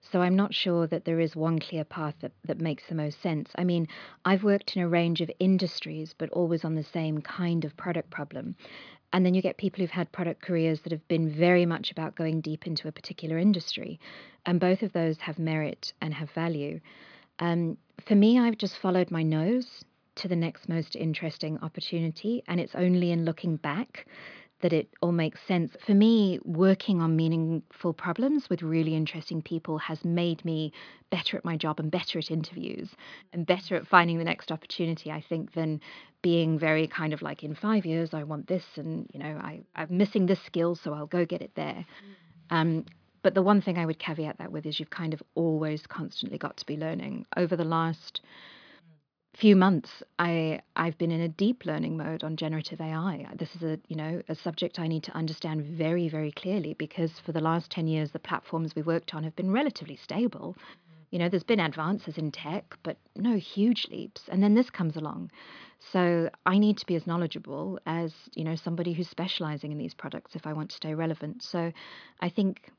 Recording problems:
high frequencies cut off; noticeable; nothing above 5.5 kHz

